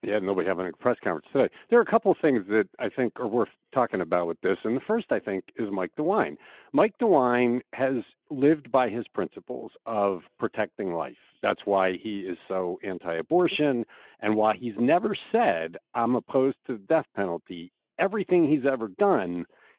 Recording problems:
phone-call audio

